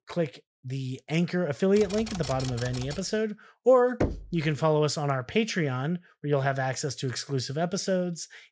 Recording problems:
high frequencies cut off; noticeable; nothing above 8 kHz
keyboard typing; noticeable; from 2 to 3 s; peak 9 dB below the speech
door banging; noticeable; at 4 s; peak 3 dB below the speech

